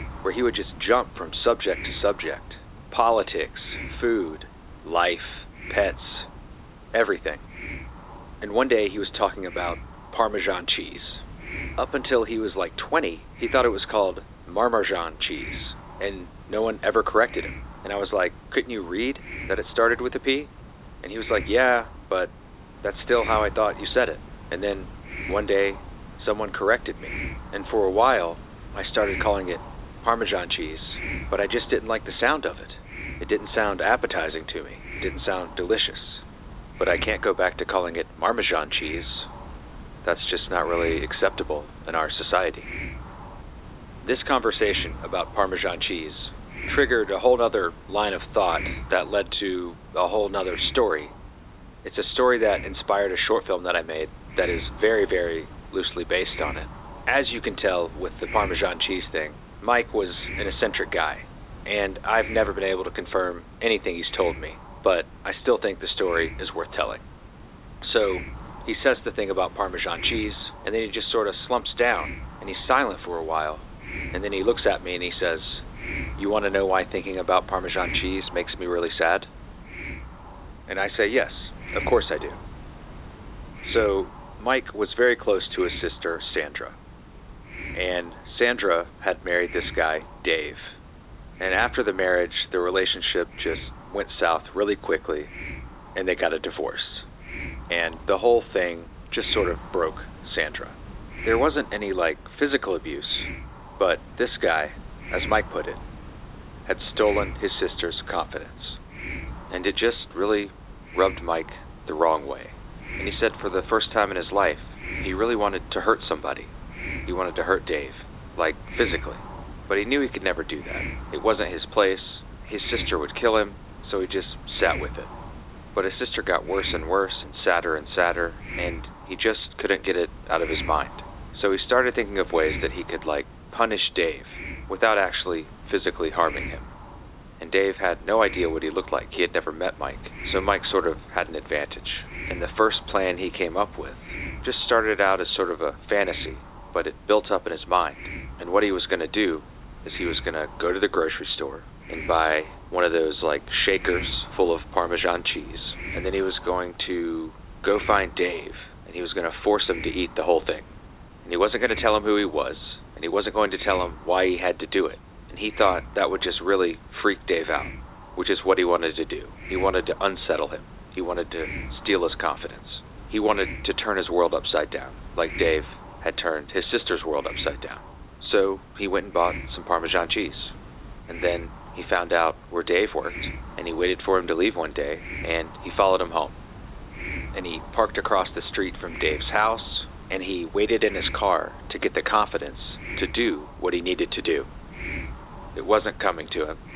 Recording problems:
high frequencies cut off; severe; nothing above 4 kHz
thin; somewhat; fading below 300 Hz
muffled; very slightly; fading above 2 kHz
hiss; noticeable; throughout; 15 dB below the speech

